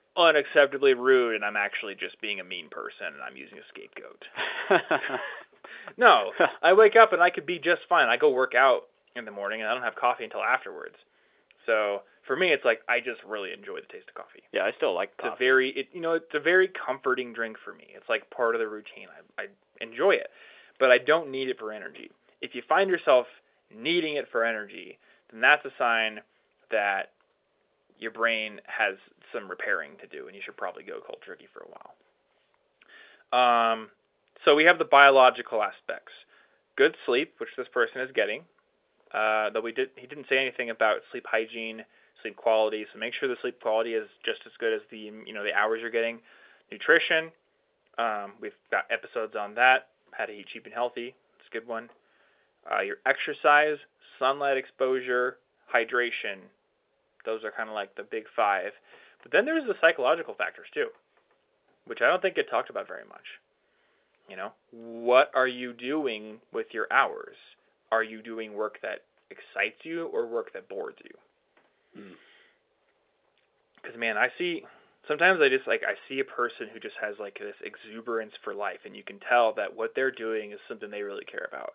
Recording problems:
phone-call audio; nothing above 3.5 kHz

